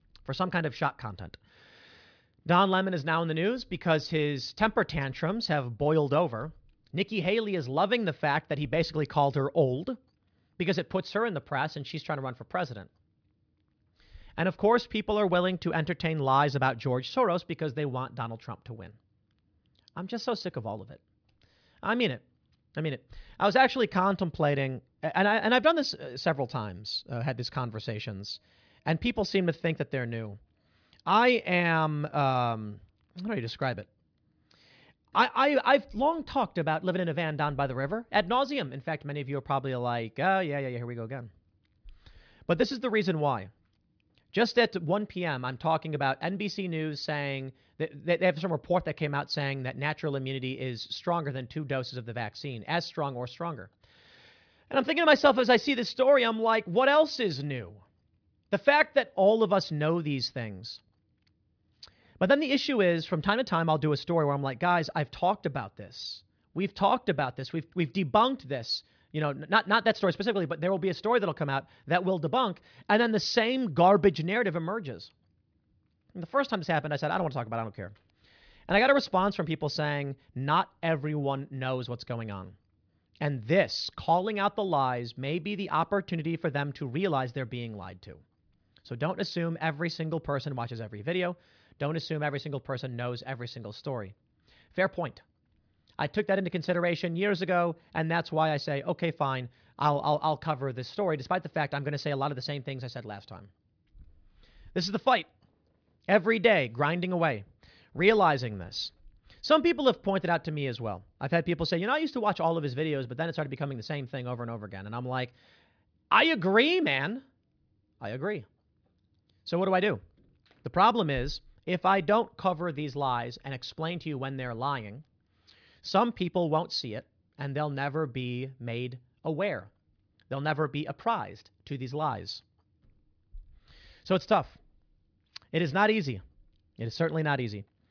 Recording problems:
high frequencies cut off; noticeable; nothing above 5.5 kHz

